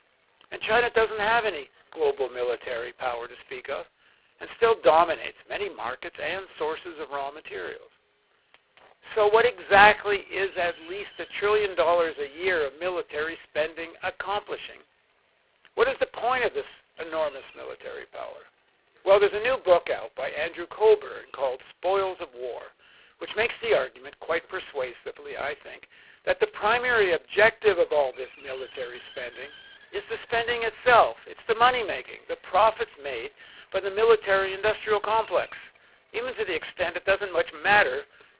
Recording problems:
phone-call audio; poor line; nothing above 4 kHz
hiss; faint; throughout; 30 dB below the speech

